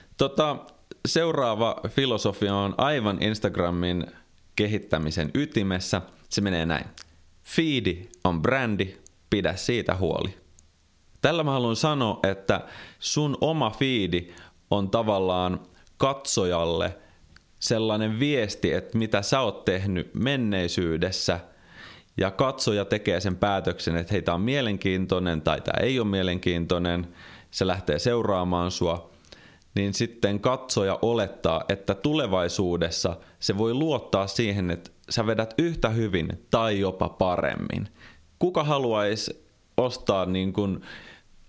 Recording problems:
squashed, flat; heavily
high frequencies cut off; noticeable; nothing above 8 kHz

